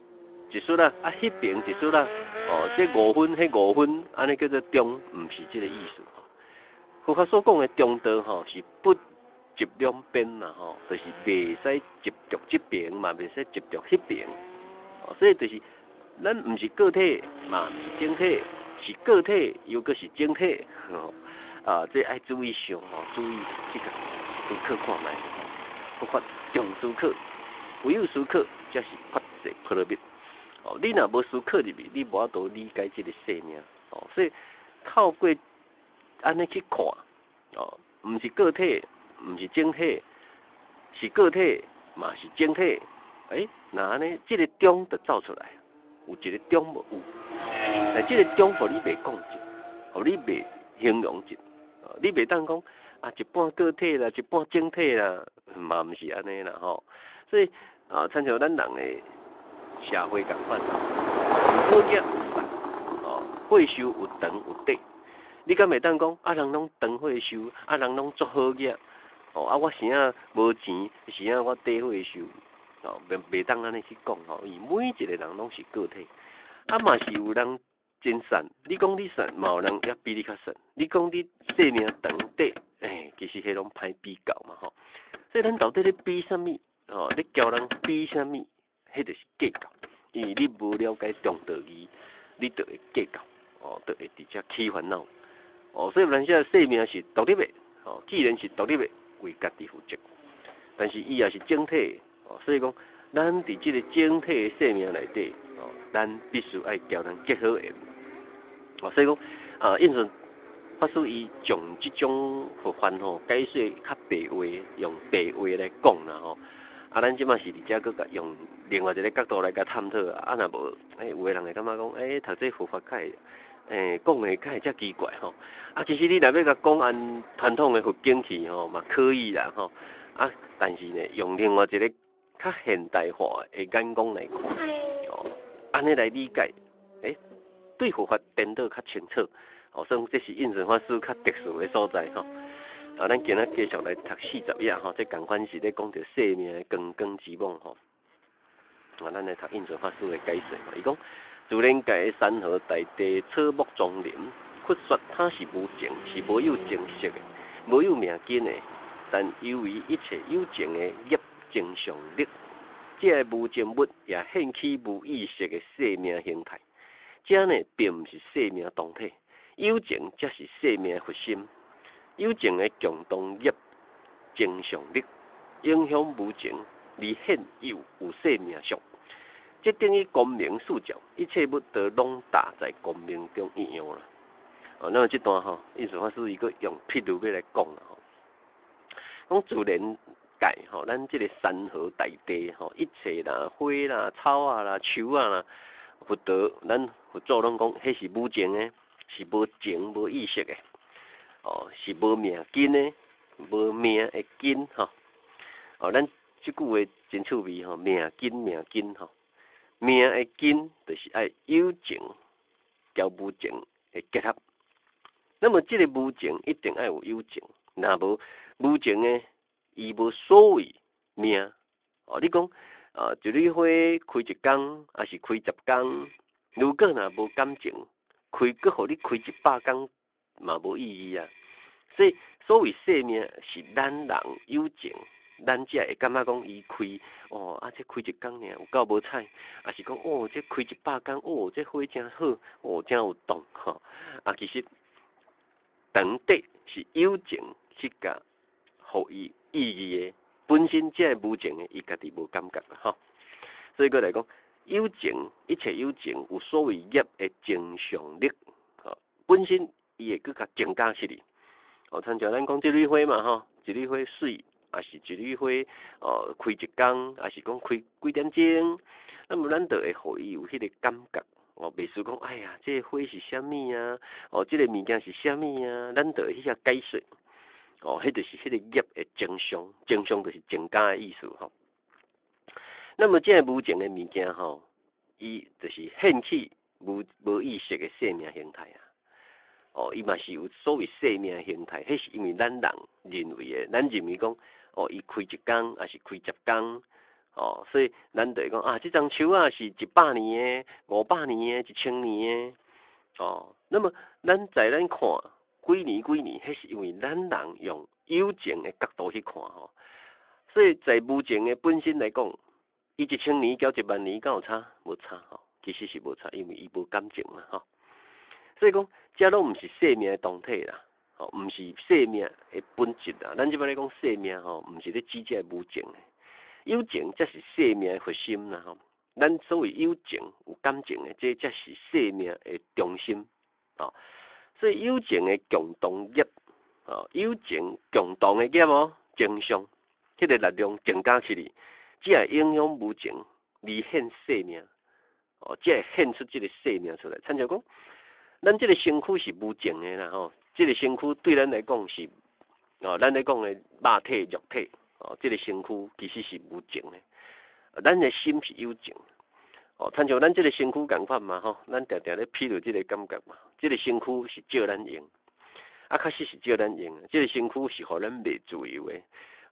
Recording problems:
phone-call audio
traffic noise; noticeable; throughout; 10 dB below the speech

